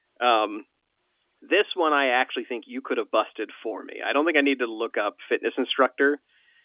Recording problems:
phone-call audio; nothing above 3.5 kHz

